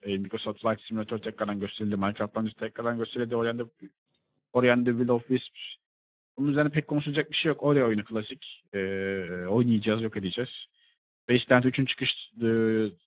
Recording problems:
phone-call audio; nothing above 3.5 kHz

